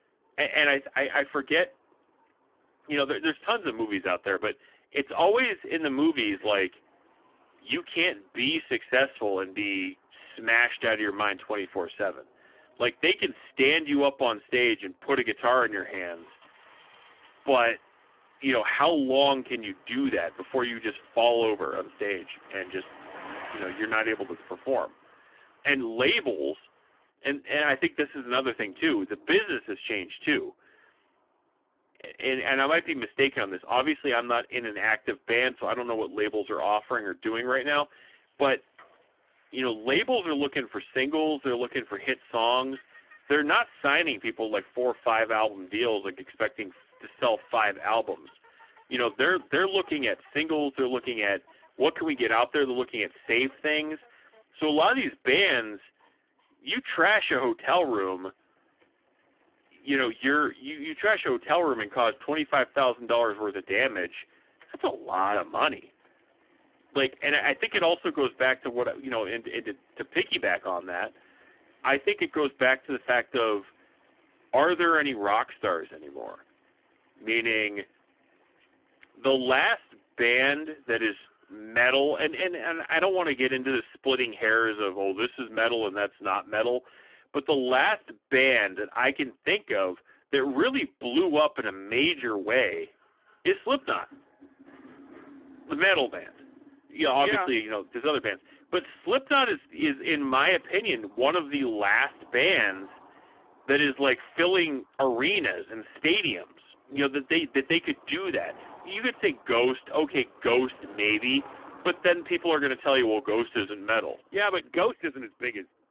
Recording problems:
phone-call audio; poor line; nothing above 3.5 kHz
traffic noise; faint; throughout; 30 dB below the speech

